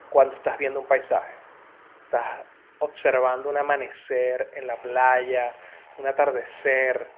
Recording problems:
phone-call audio
traffic noise; faint; throughout; 25 dB below the speech

